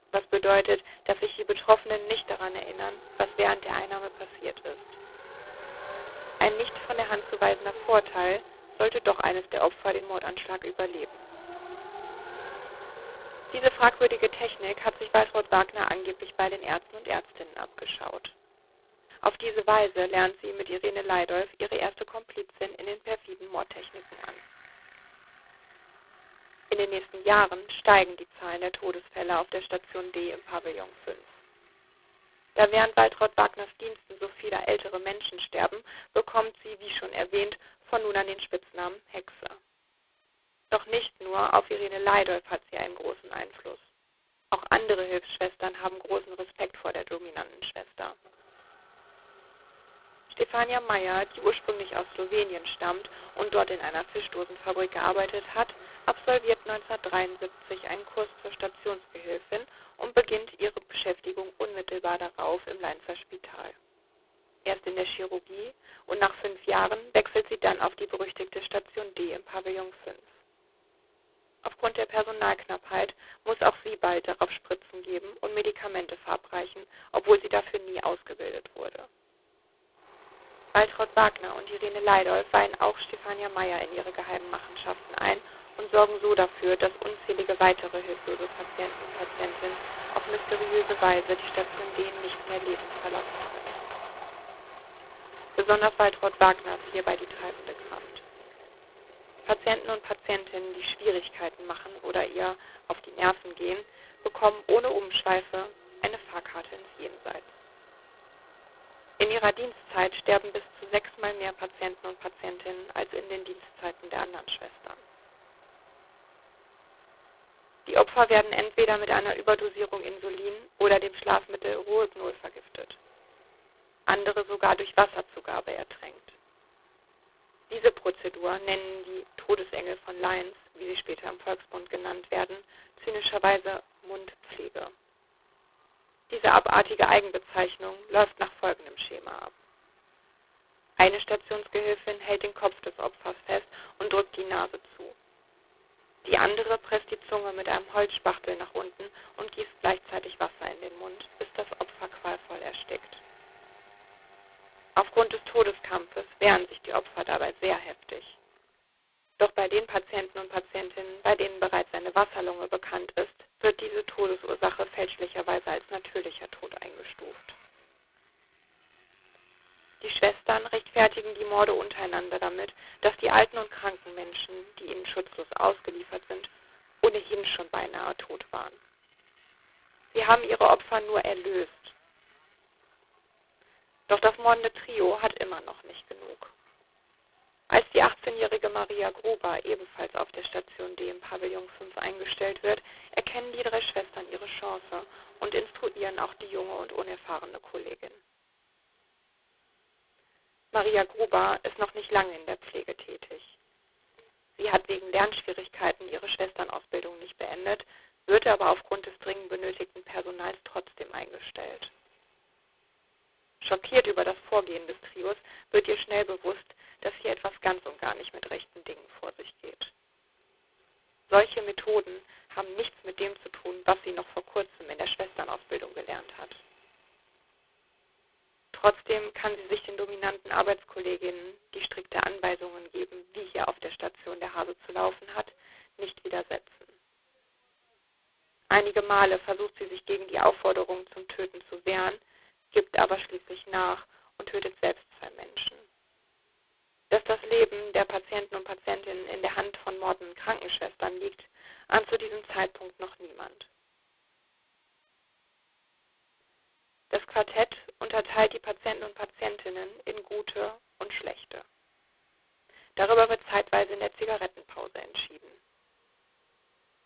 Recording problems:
phone-call audio; poor line; nothing above 4 kHz
traffic noise; noticeable; throughout; 20 dB below the speech

